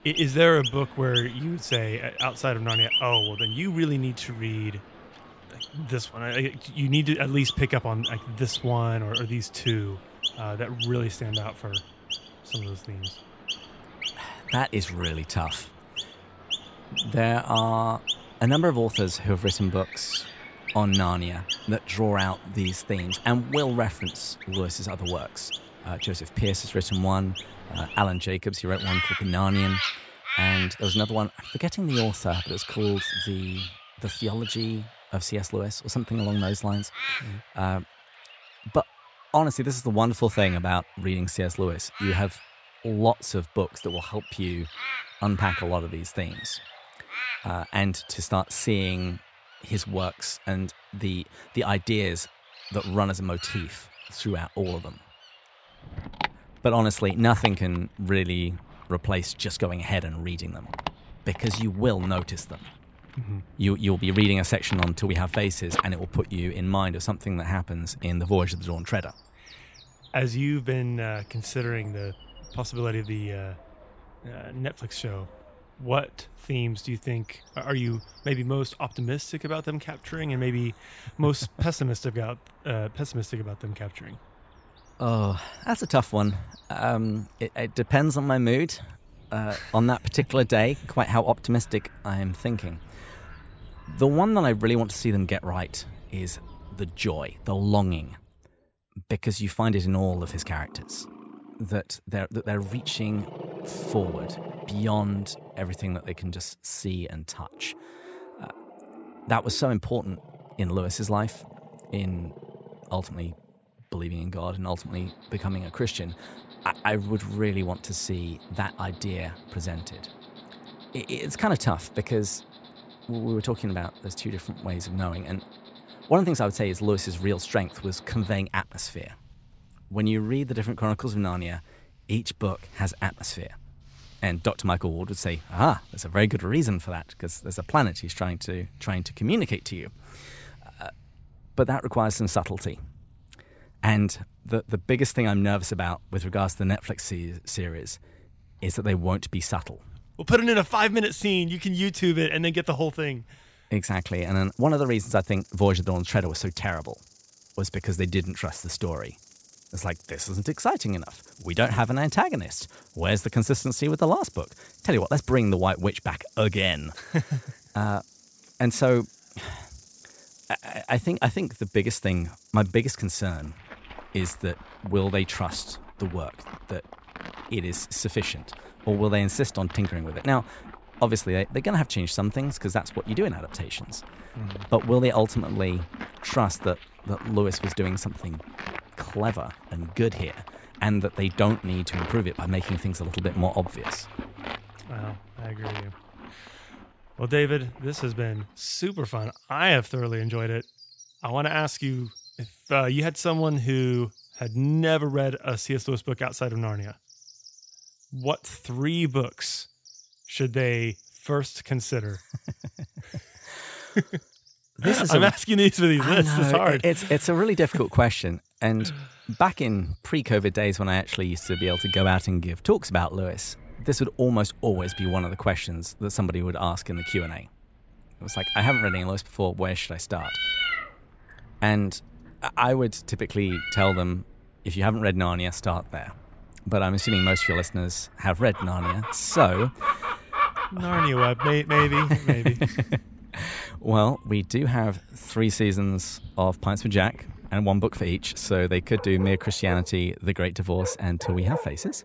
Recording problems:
high frequencies cut off; noticeable; nothing above 8 kHz
animal sounds; loud; throughout; 7 dB below the speech

